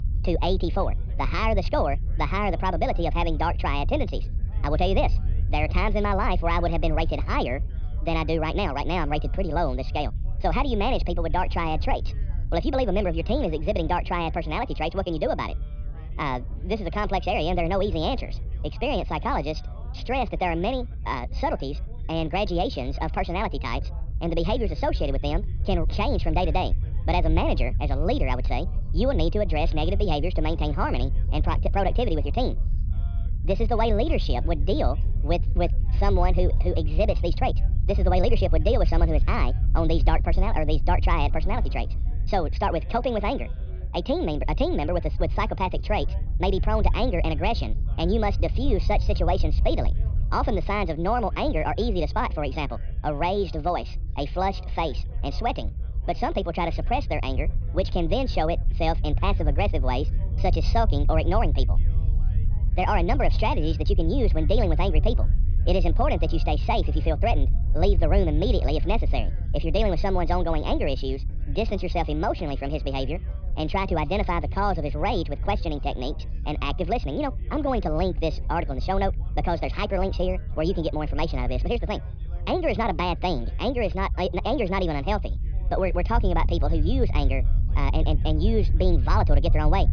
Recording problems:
wrong speed and pitch; too fast and too high; 1.6 times normal speed
high frequencies cut off; noticeable; nothing above 5.5 kHz
background chatter; faint; throughout; 4 voices, 25 dB below the speech
low rumble; faint; throughout; 20 dB below the speech

